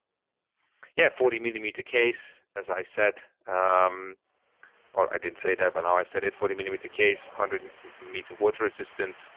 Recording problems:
phone-call audio; poor line
wind in the background; faint; throughout; 25 dB below the speech

